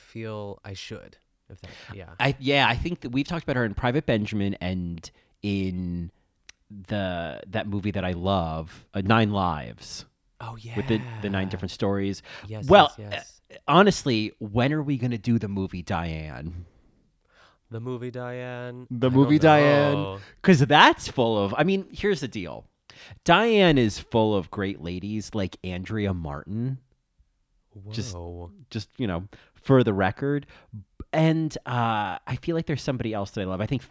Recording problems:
high frequencies cut off; noticeable; nothing above 8 kHz

